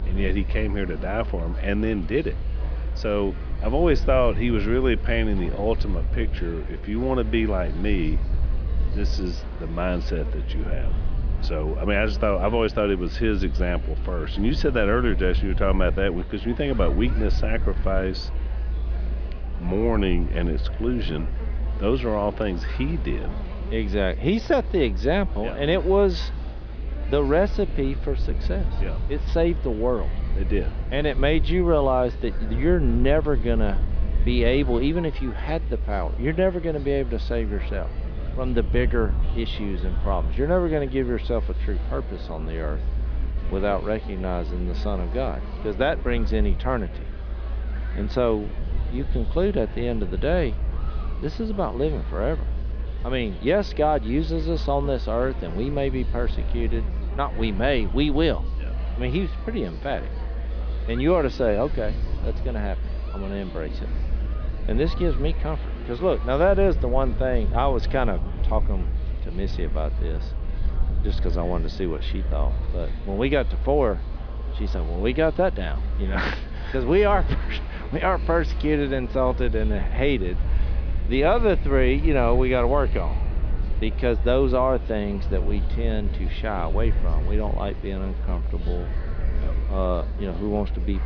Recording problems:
high frequencies cut off; noticeable; nothing above 5.5 kHz
murmuring crowd; noticeable; throughout; 15 dB below the speech
electrical hum; faint; throughout; 60 Hz, 25 dB below the speech
low rumble; faint; throughout; 20 dB below the speech

